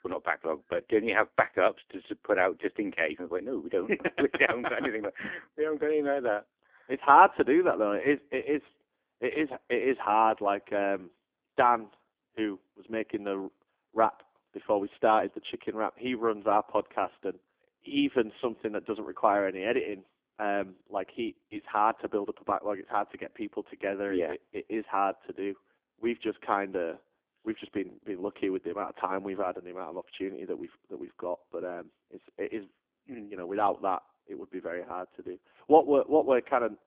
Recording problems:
phone-call audio; poor line; nothing above 3.5 kHz
muffled; very slightly; fading above 3 kHz

